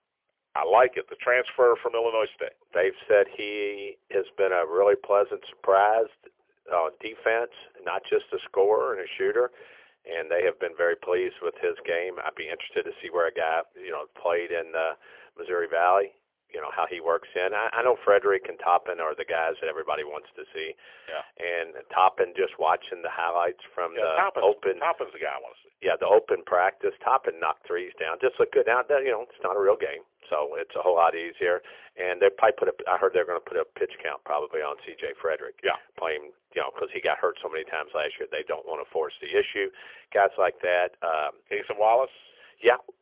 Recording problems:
phone-call audio; poor line; nothing above 3.5 kHz

